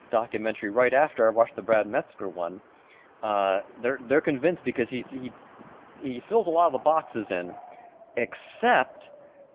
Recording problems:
phone-call audio; poor line
wind in the background; faint; throughout; 20 dB below the speech

